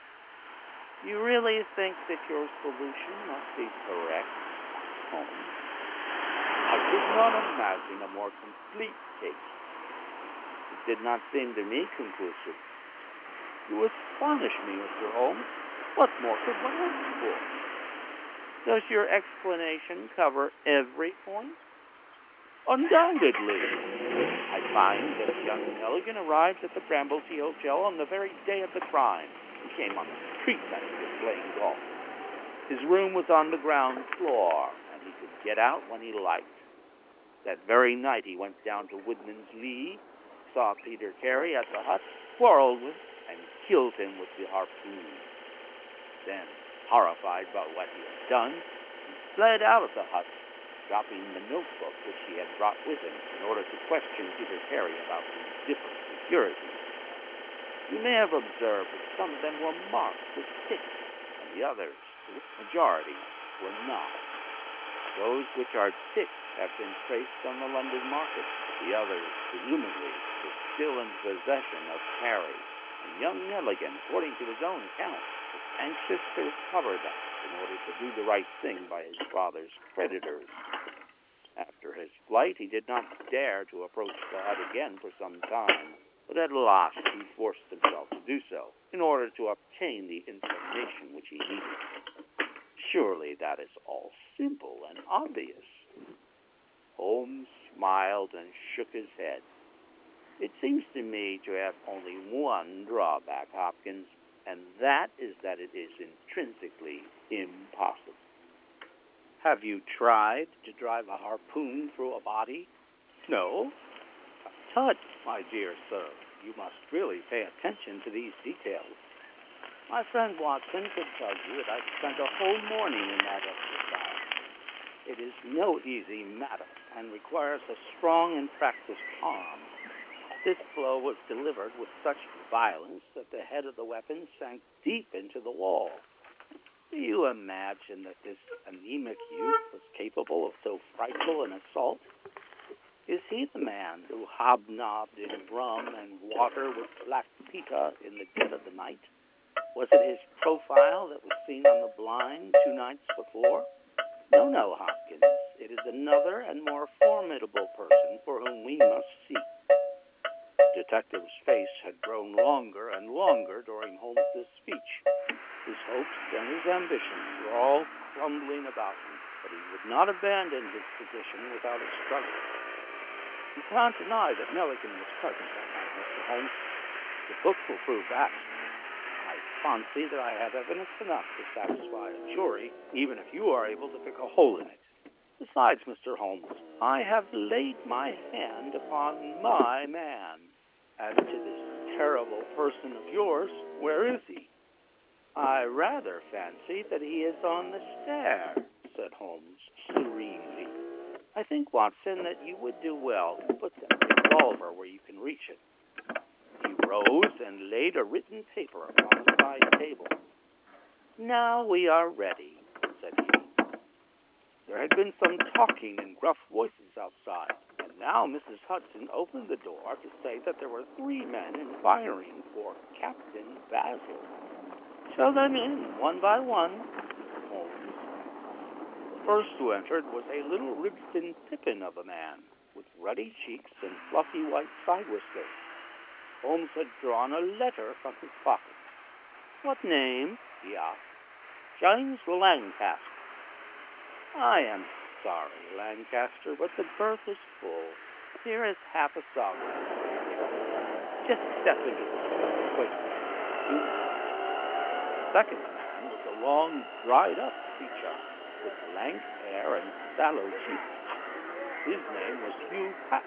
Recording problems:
phone-call audio
traffic noise; loud; throughout; 2 dB below the speech

